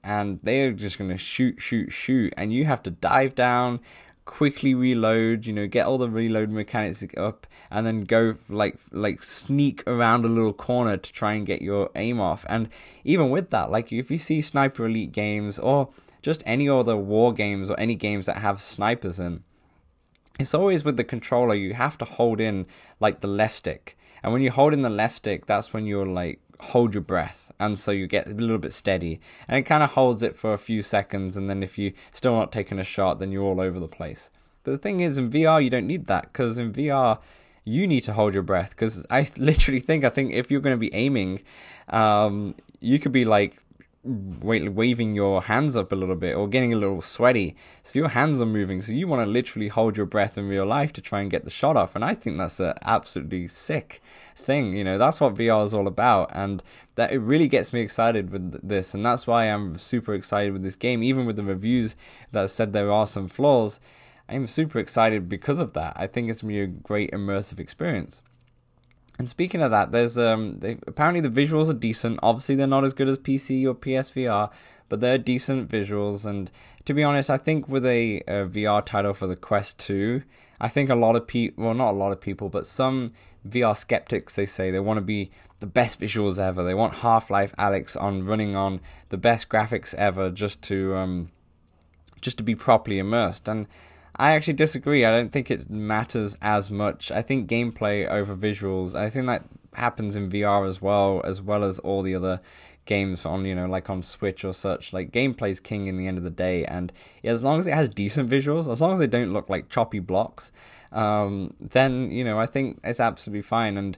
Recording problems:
high frequencies cut off; severe; nothing above 4 kHz

